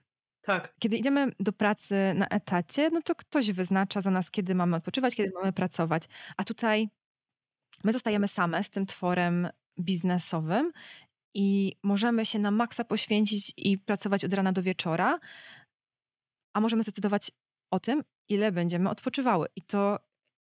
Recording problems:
high frequencies cut off; severe; nothing above 4 kHz
uneven, jittery; strongly; from 0.5 to 19 s

